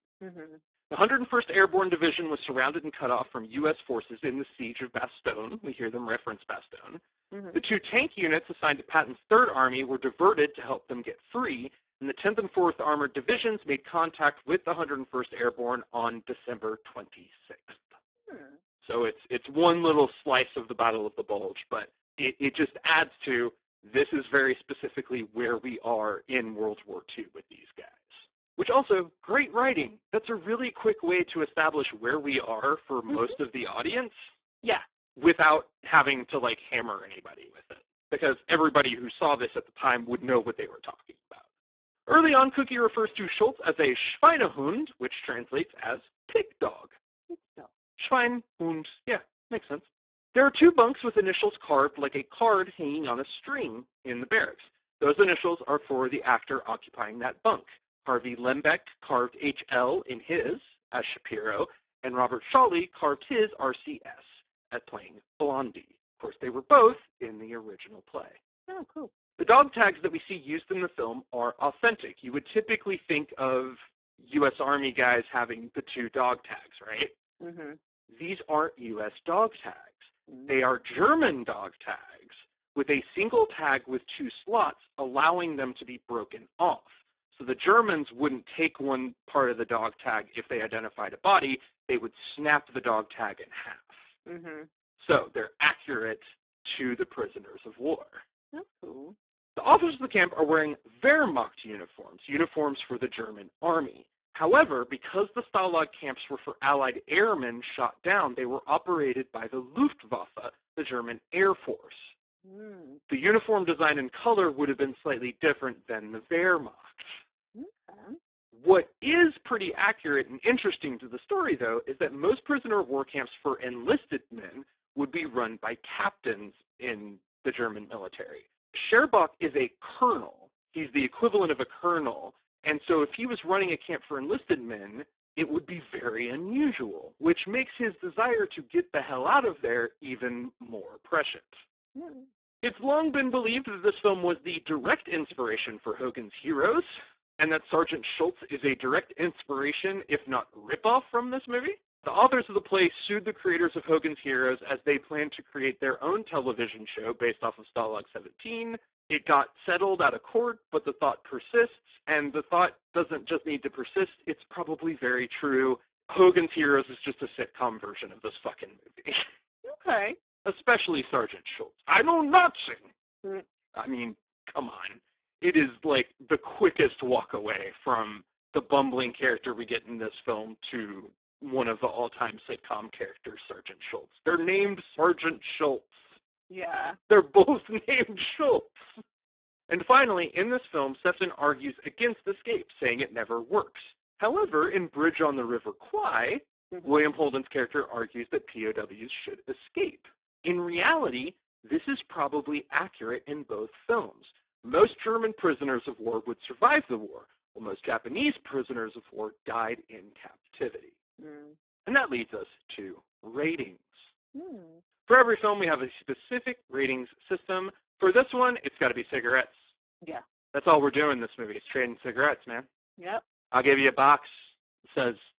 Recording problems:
phone-call audio; poor line

